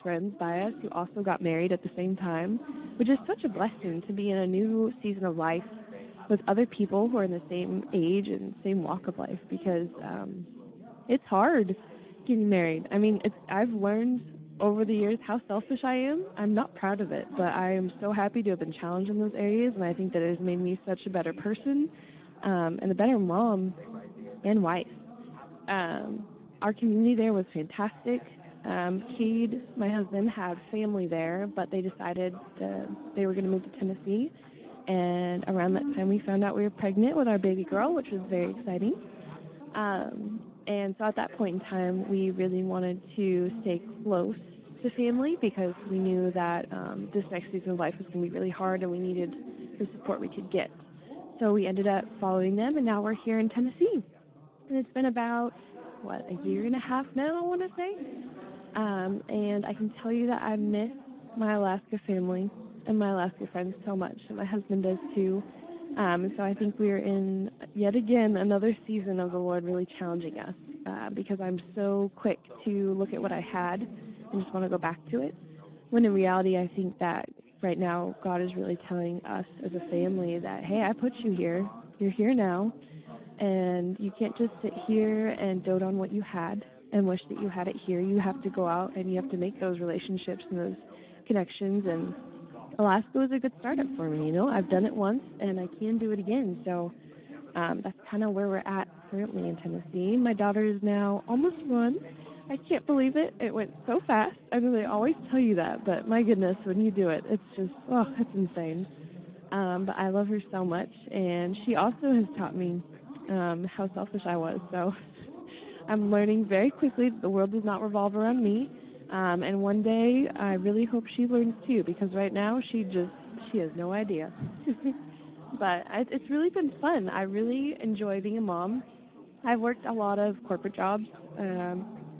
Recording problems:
phone-call audio
background chatter; noticeable; throughout; 3 voices, 15 dB below the speech

